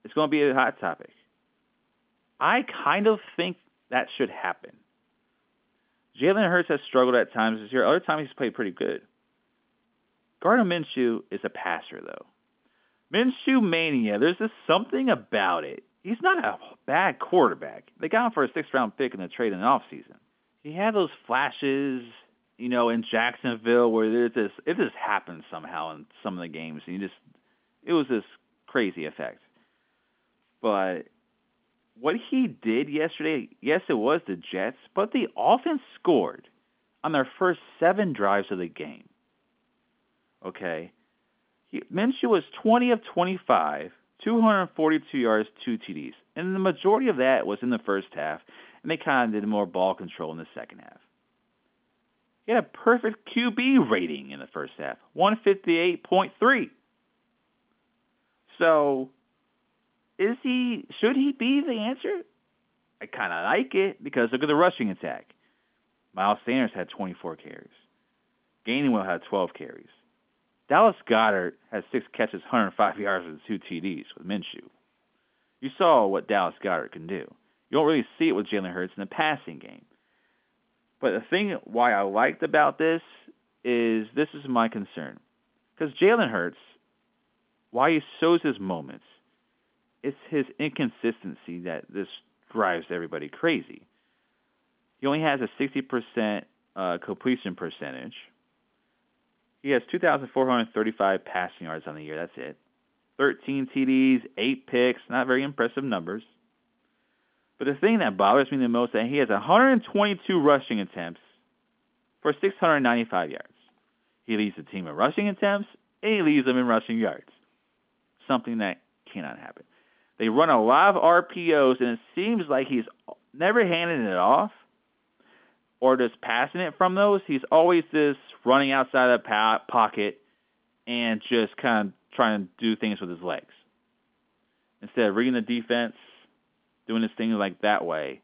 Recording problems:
phone-call audio; nothing above 3.5 kHz

